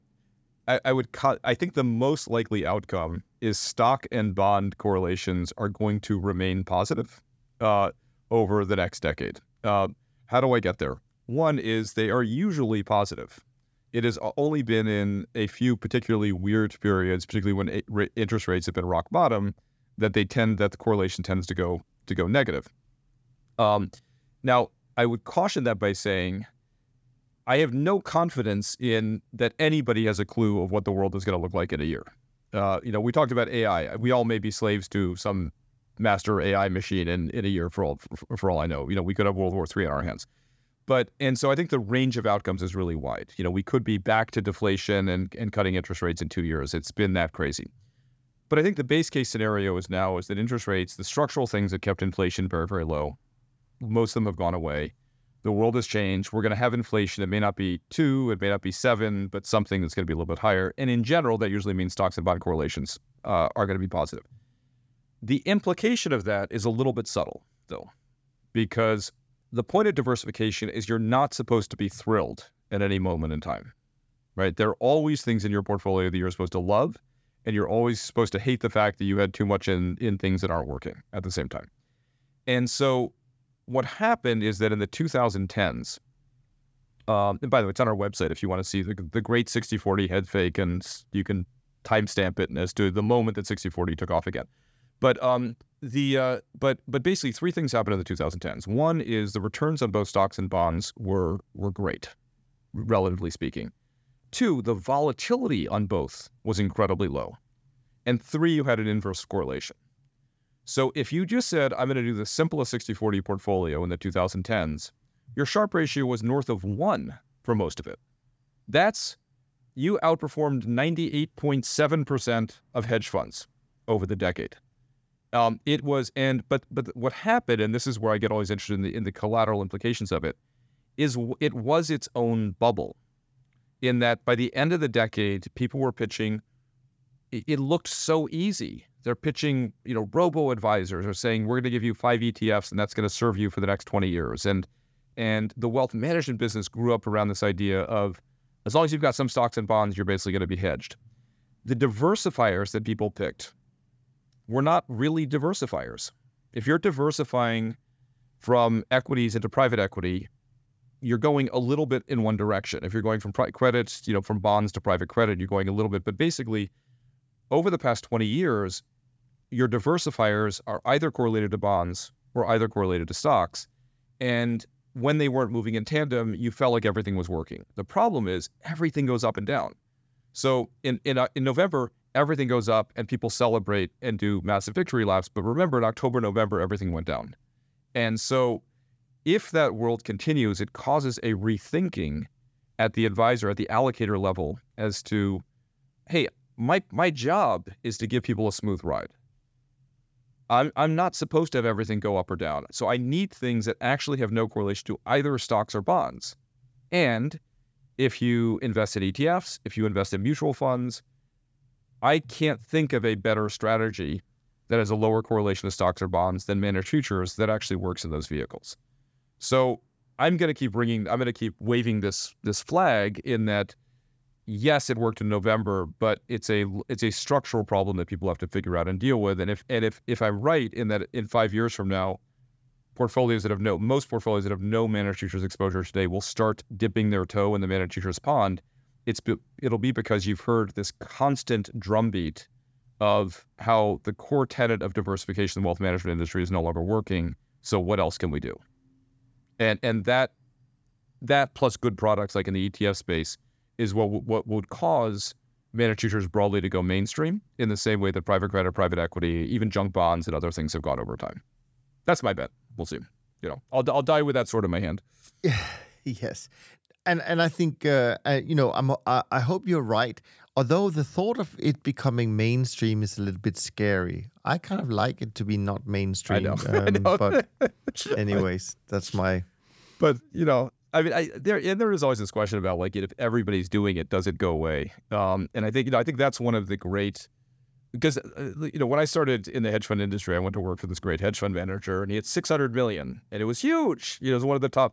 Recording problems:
high frequencies cut off; noticeable; nothing above 8 kHz

